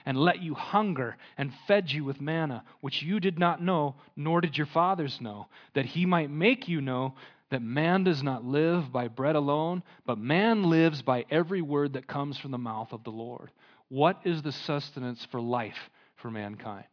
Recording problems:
high frequencies cut off; noticeable; nothing above 5.5 kHz

